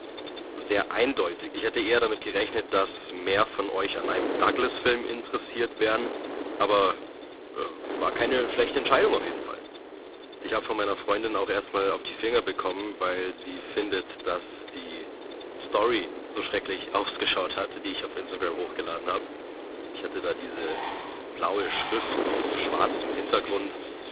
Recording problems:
phone-call audio; poor line; nothing above 3.5 kHz
thin; very; fading below 300 Hz
animal sounds; noticeable; throughout; 15 dB below the speech
wind noise on the microphone; occasional gusts; 10 dB below the speech

